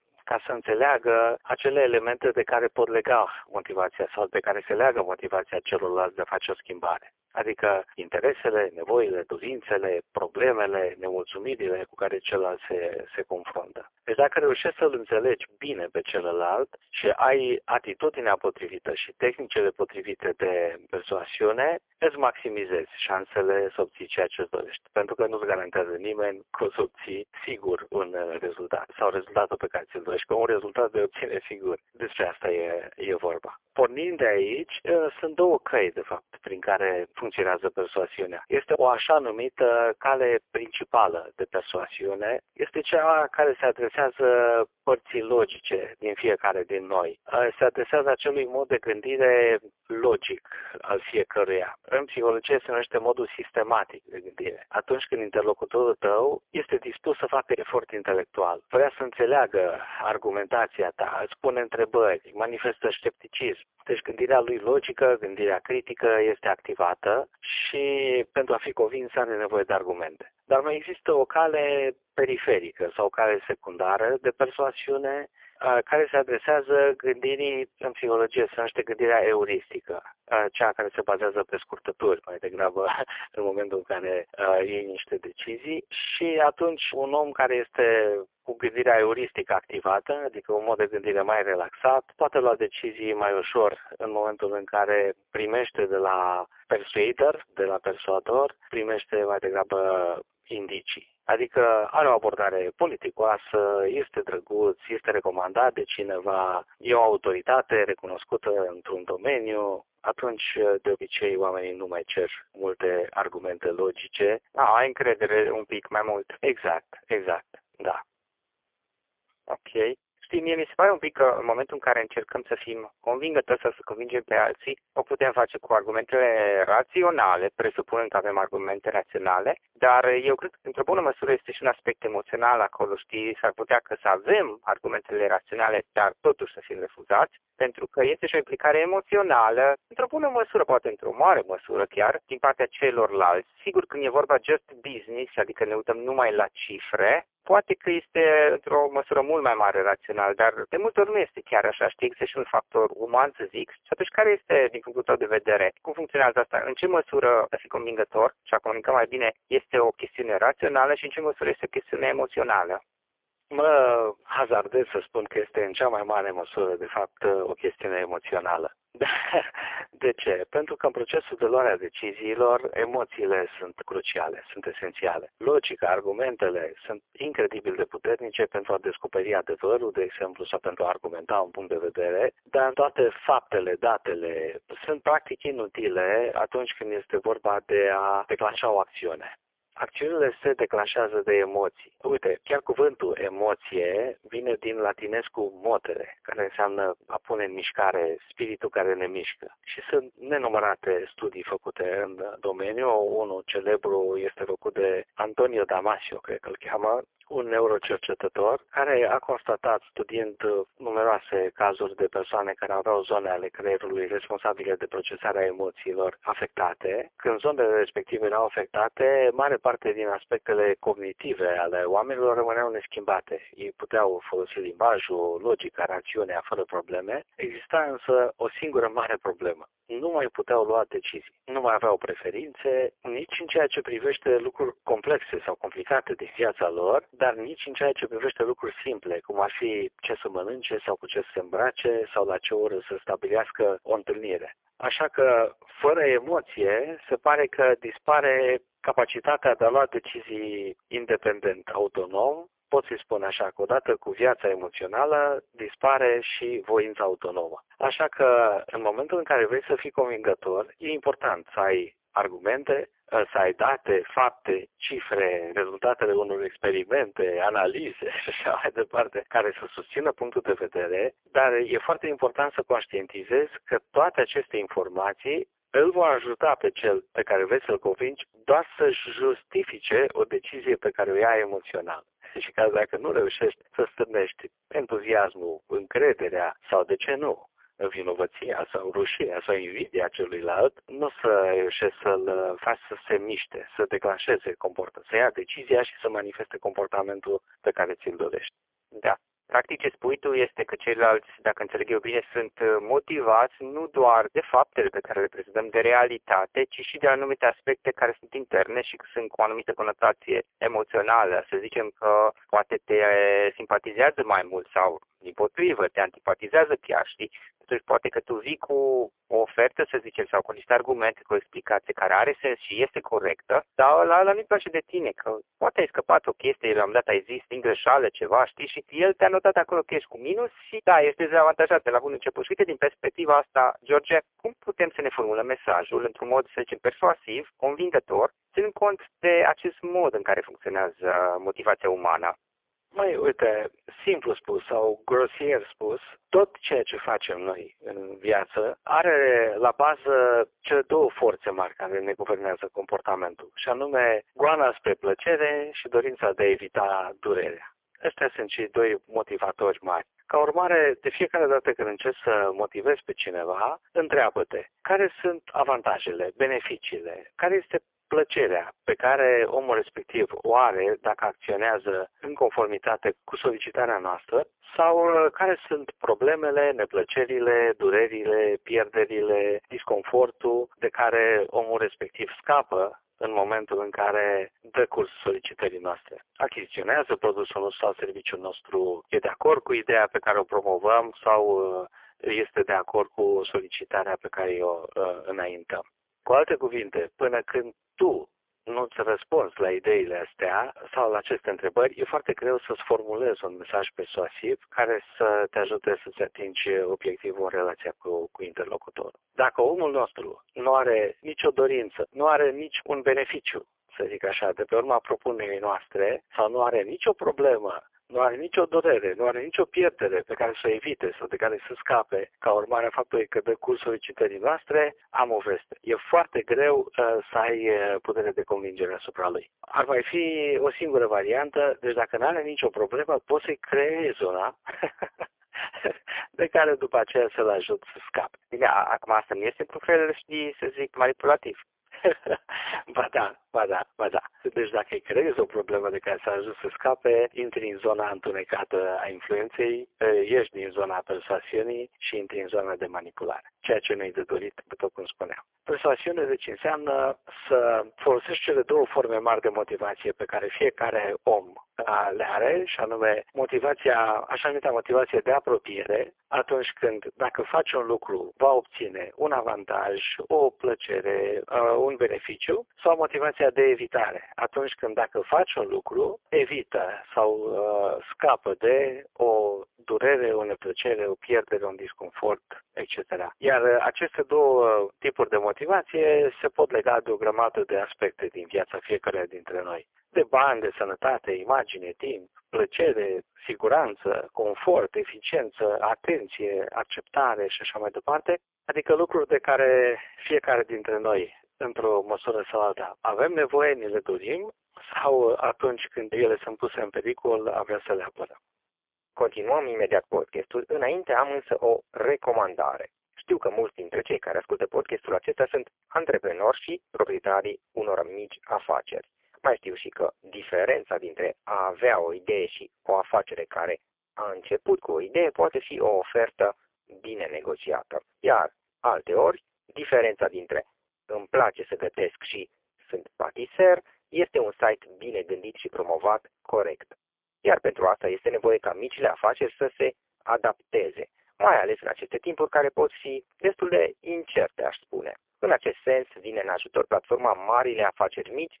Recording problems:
phone-call audio; poor line; nothing above 3.5 kHz

